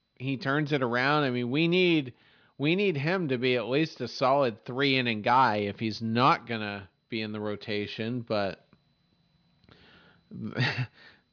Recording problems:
high frequencies cut off; noticeable; nothing above 5.5 kHz

